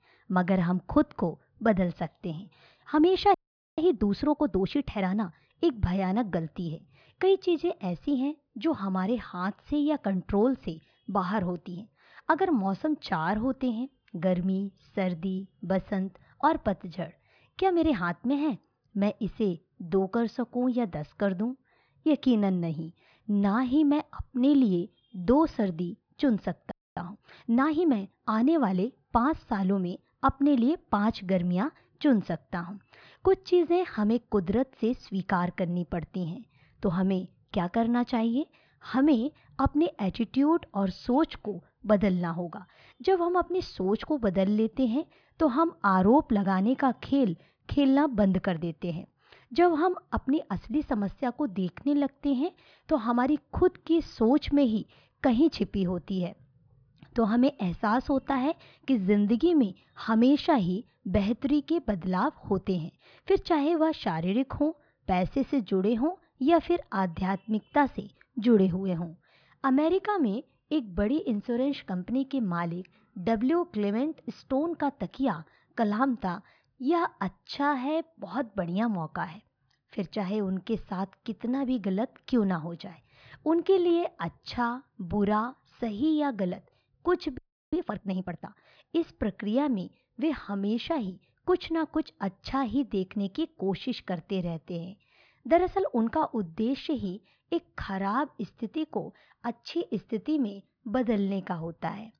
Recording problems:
high frequencies cut off; noticeable; nothing above 5.5 kHz
muffled; very slightly; fading above 3.5 kHz
audio freezing; at 3.5 s, at 27 s and at 1:27

